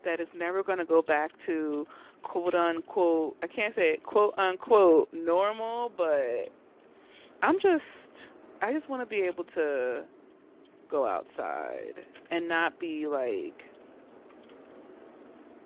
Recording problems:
phone-call audio
traffic noise; faint; throughout; 25 dB below the speech

